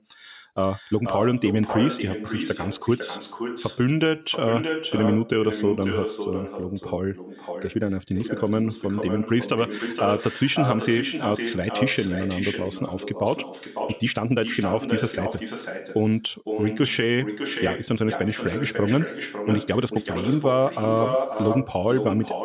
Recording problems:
echo of what is said; strong; throughout; 550 ms later, 6 dB below the speech
high frequencies cut off; severe; nothing above 4 kHz
uneven, jittery; strongly; from 0.5 to 22 s

